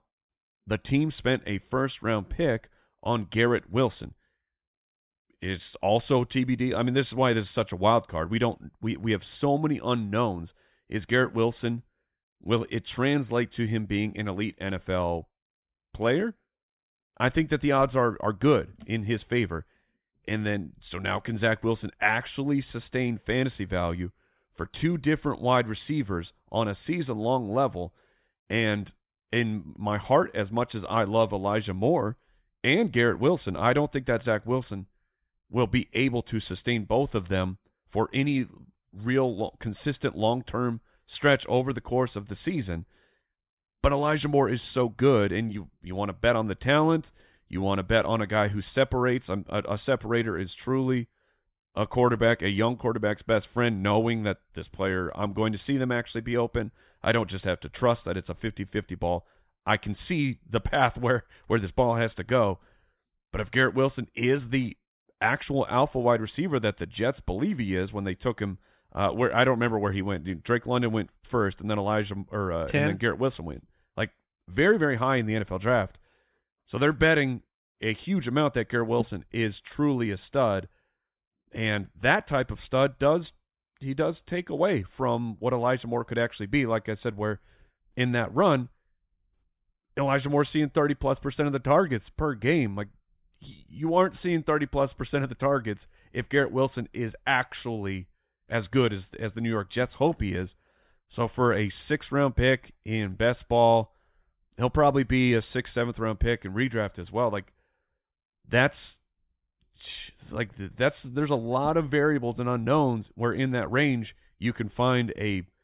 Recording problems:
high frequencies cut off; severe; nothing above 4 kHz

